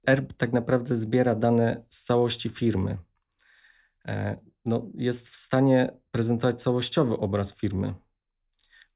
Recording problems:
high frequencies cut off; severe; nothing above 4 kHz

